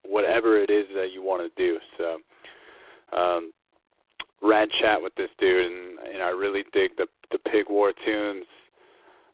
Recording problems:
phone-call audio; poor line

